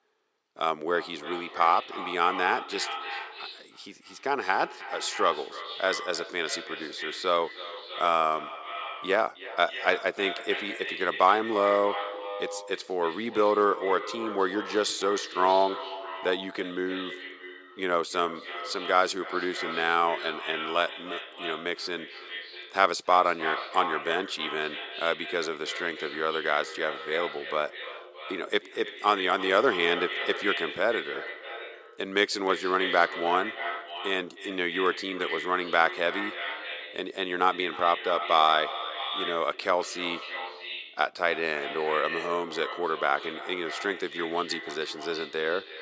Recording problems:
echo of what is said; strong; throughout; 310 ms later, 8 dB below the speech
thin; somewhat; fading below 300 Hz
high frequencies cut off; noticeable; nothing above 8 kHz

